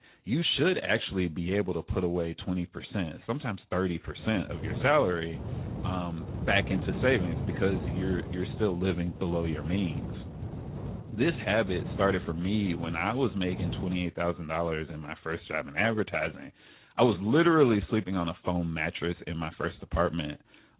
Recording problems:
high frequencies cut off; severe; nothing above 3.5 kHz
garbled, watery; slightly
wind noise on the microphone; occasional gusts; from 4 to 14 s; 15 dB below the speech

